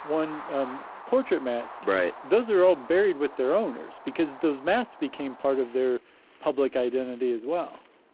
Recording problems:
phone-call audio; poor line; nothing above 4 kHz
wind in the background; noticeable; throughout; 15 dB below the speech

